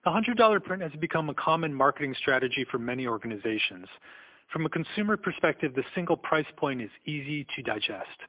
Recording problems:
phone-call audio; poor line; nothing above 3.5 kHz

